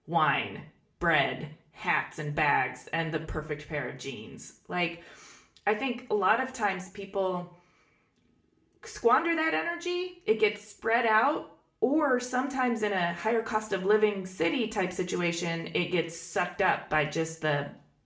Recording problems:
high frequencies cut off; noticeable; nothing above 8 kHz
room echo; very slight; dies away in 0.4 s
off-mic speech; somewhat distant

